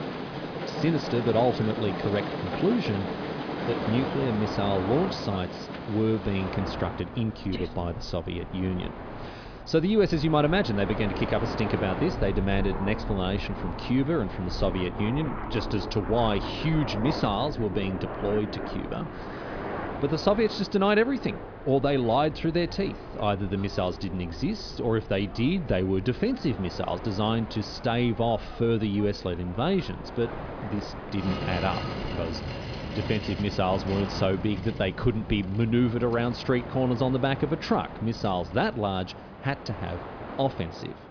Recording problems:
high frequencies cut off; noticeable; nothing above 5.5 kHz
train or aircraft noise; loud; throughout; 8 dB below the speech

